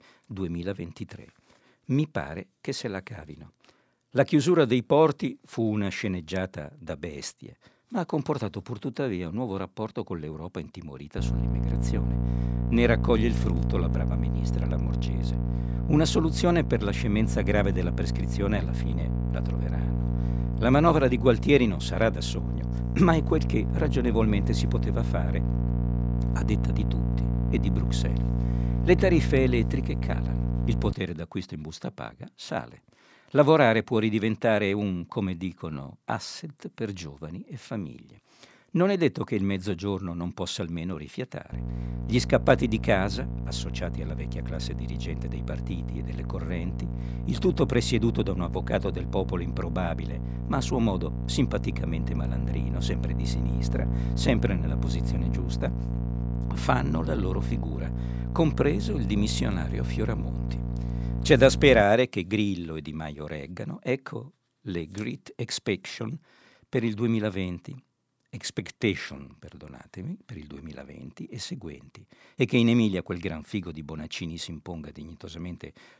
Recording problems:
high frequencies cut off; noticeable; nothing above 8 kHz
electrical hum; noticeable; from 11 to 31 s and from 42 s to 1:02; 60 Hz, 10 dB below the speech

